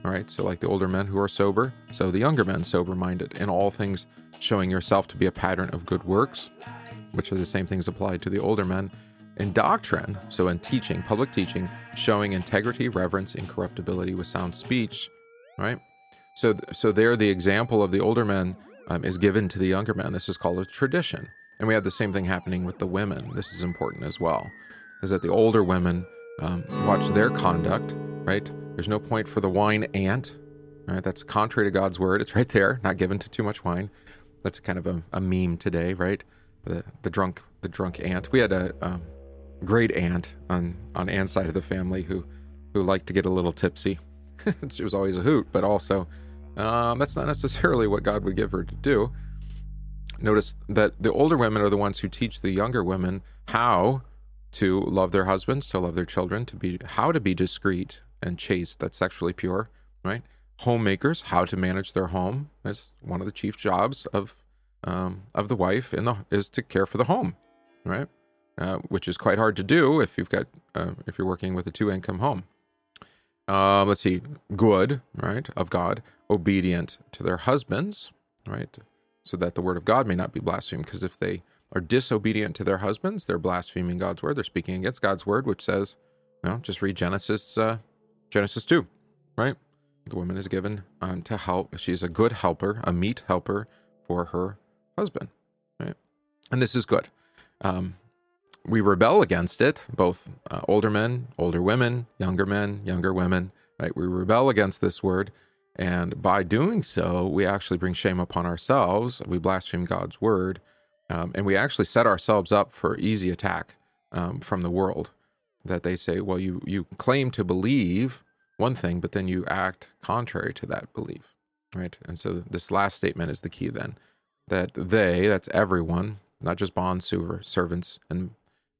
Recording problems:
high frequencies cut off; severe; nothing above 4 kHz
background music; noticeable; throughout; 15 dB below the speech

